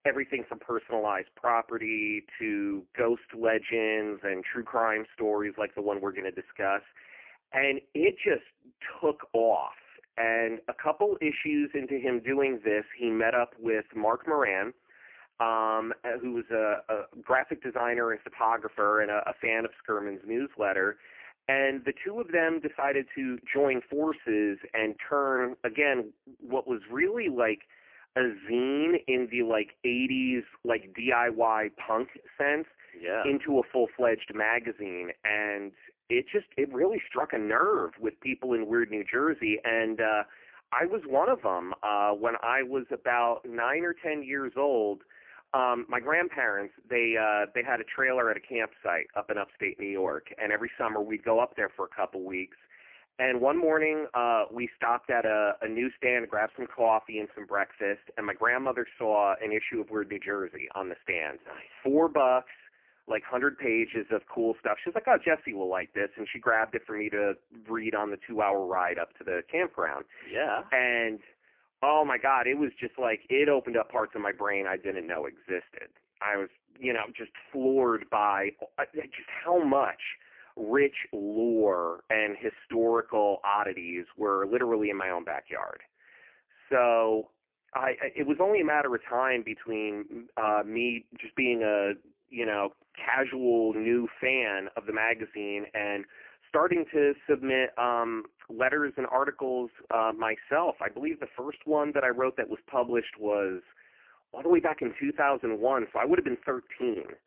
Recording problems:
phone-call audio; poor line; nothing above 3 kHz

